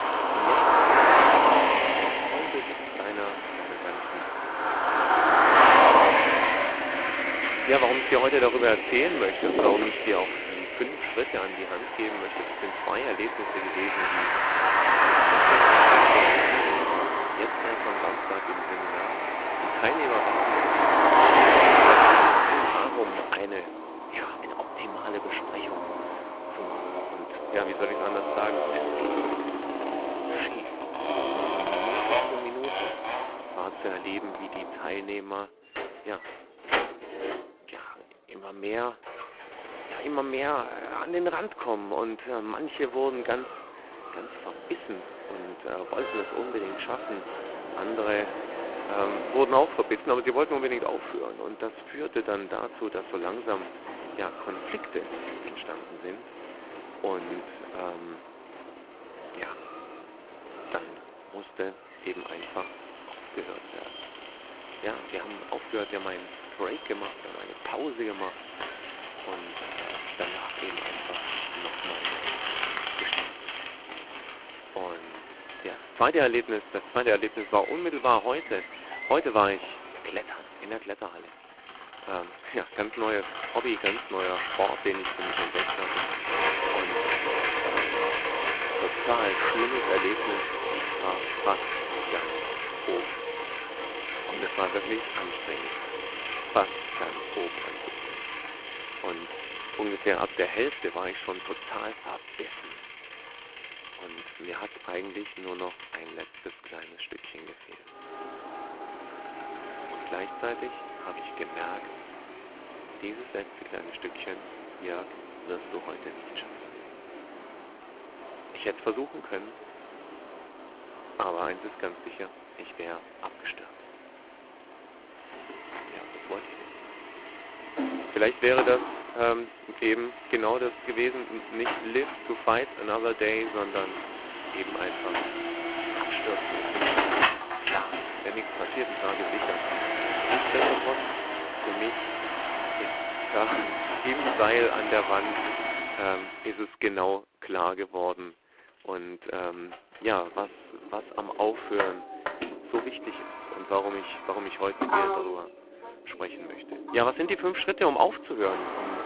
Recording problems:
phone-call audio; poor line; nothing above 4 kHz
traffic noise; very loud; throughout; 5 dB above the speech

